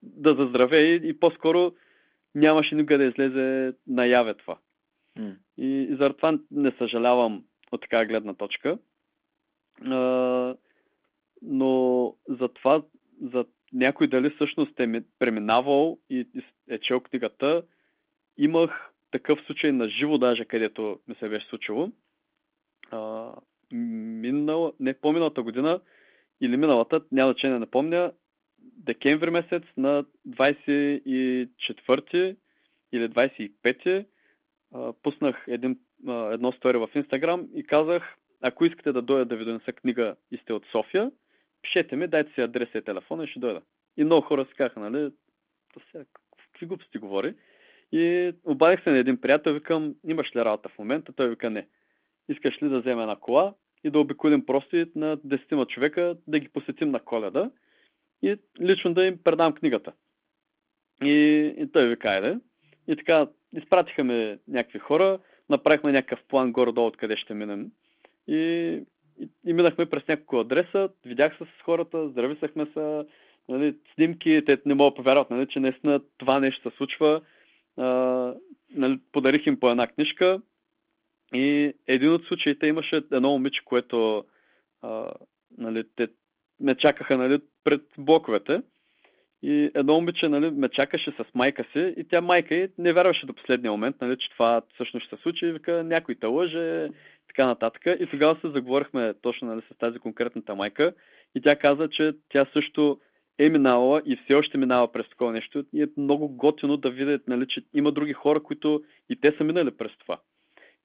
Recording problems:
phone-call audio; nothing above 3.5 kHz

